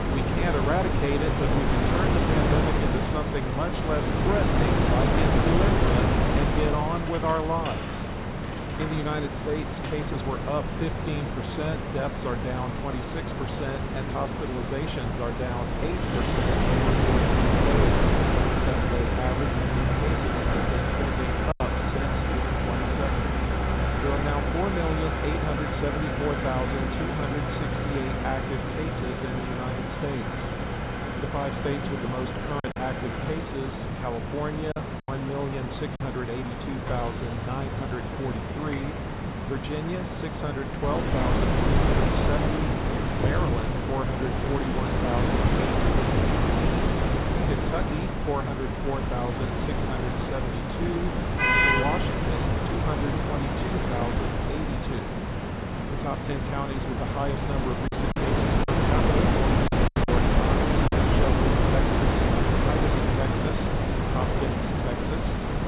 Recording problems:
high frequencies cut off; severe; nothing above 4 kHz
traffic noise; very loud; throughout; as loud as the speech
wind noise on the microphone; heavy; until 24 s and from 41 s on; 3 dB above the speech
hiss; loud; throughout; 1 dB below the speech
choppy; very; at 22 s, from 33 to 36 s and from 58 s to 1:00; 6% of the speech affected

